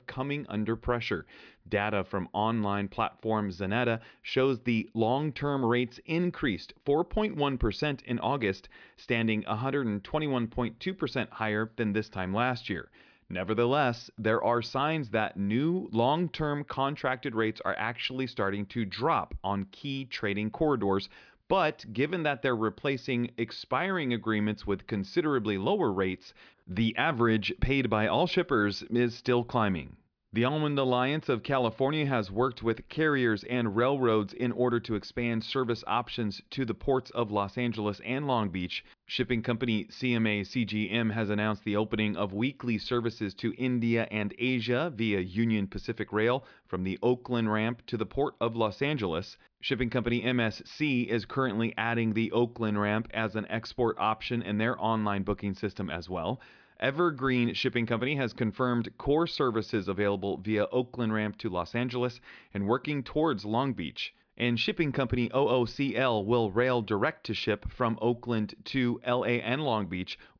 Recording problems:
high frequencies cut off; noticeable; nothing above 5.5 kHz

